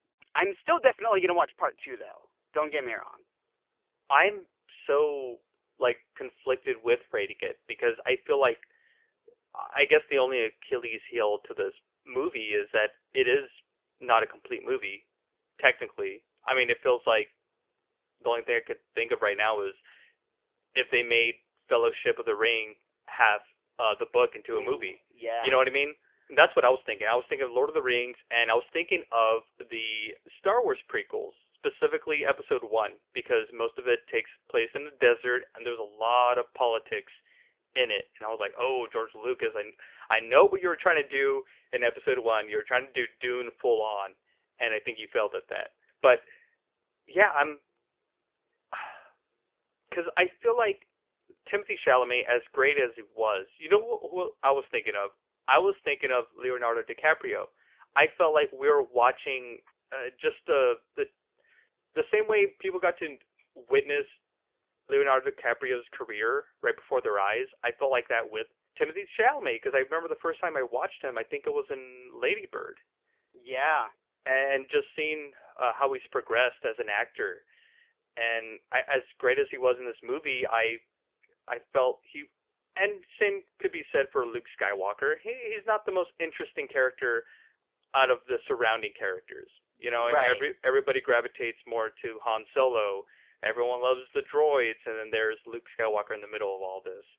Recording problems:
phone-call audio; nothing above 3 kHz

